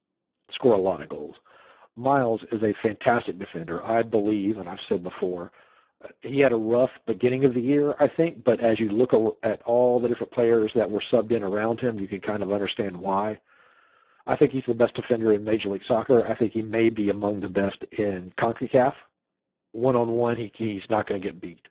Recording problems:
phone-call audio; poor line

